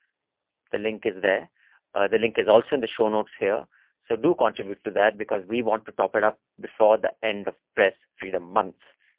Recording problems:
phone-call audio; poor line; nothing above 3 kHz

